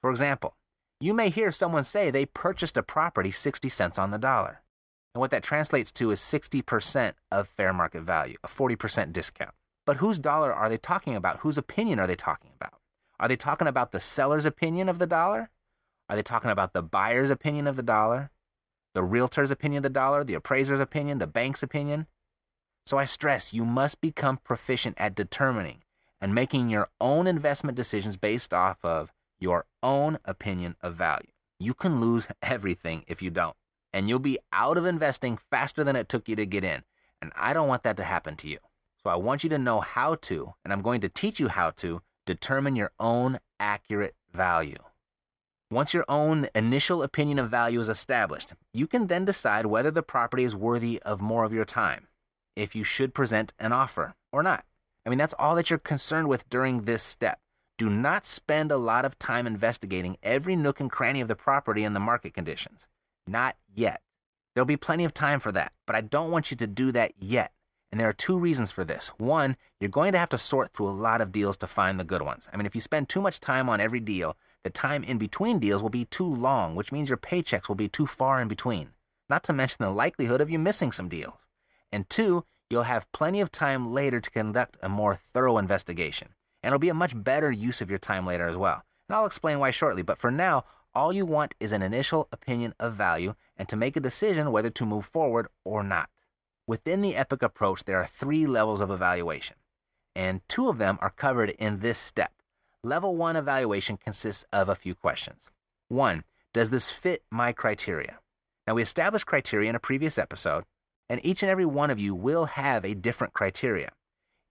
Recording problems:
high frequencies cut off; severe; nothing above 4 kHz

